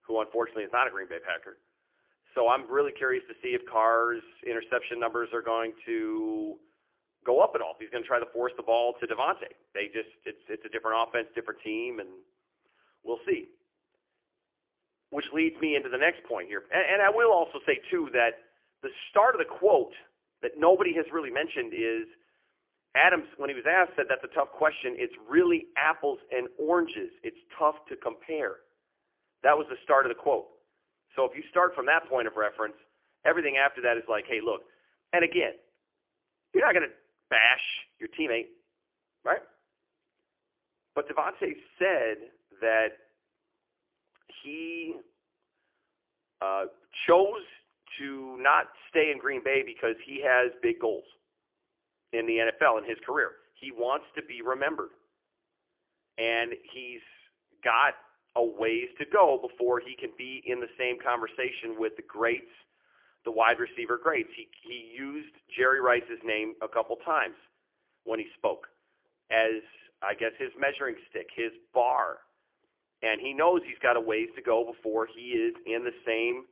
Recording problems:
phone-call audio; poor line; nothing above 3 kHz

